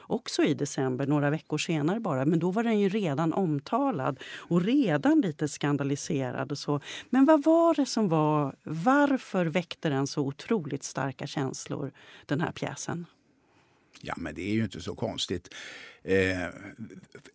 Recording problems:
high frequencies cut off; noticeable; nothing above 8 kHz

